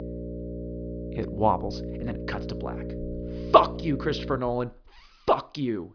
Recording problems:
high frequencies cut off; noticeable; nothing above 5.5 kHz
electrical hum; noticeable; until 4.5 s; 60 Hz, 15 dB below the speech

